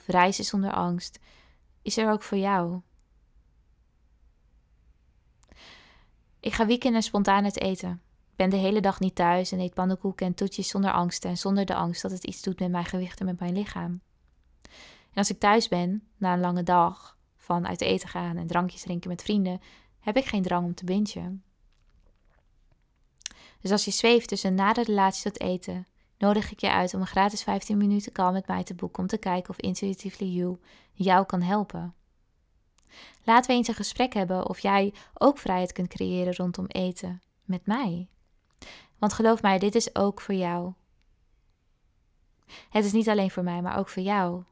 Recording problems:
high frequencies cut off; noticeable; nothing above 8 kHz

